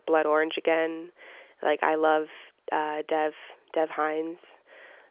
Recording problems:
phone-call audio; nothing above 3.5 kHz

